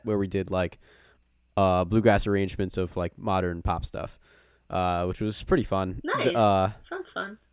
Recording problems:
high frequencies cut off; severe; nothing above 4 kHz

